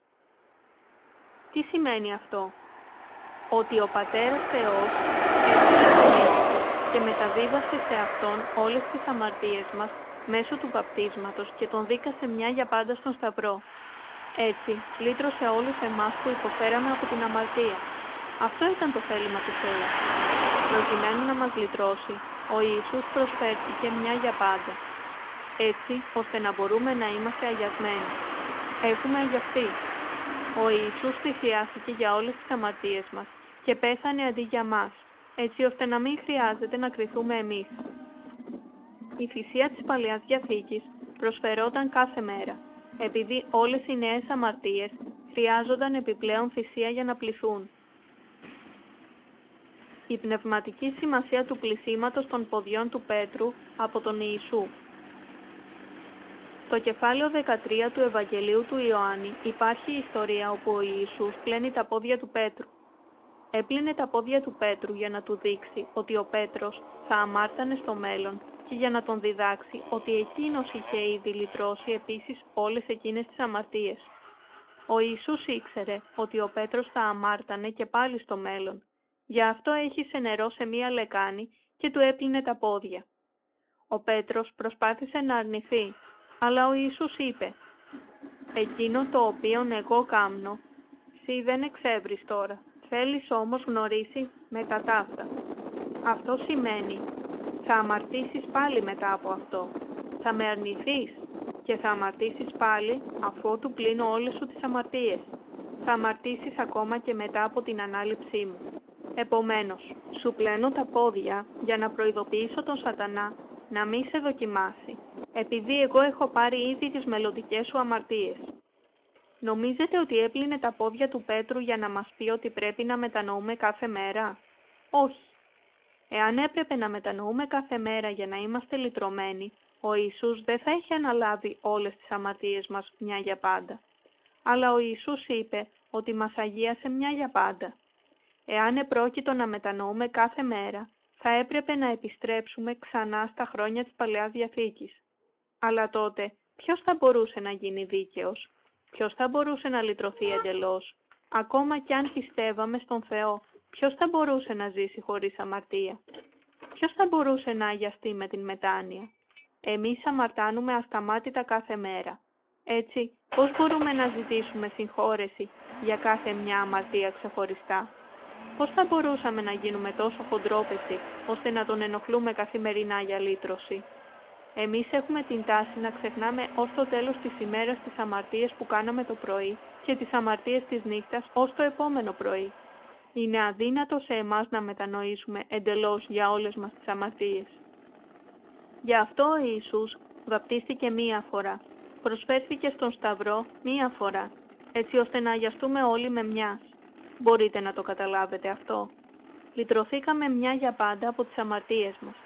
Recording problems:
phone-call audio
traffic noise; loud; throughout; 4 dB below the speech

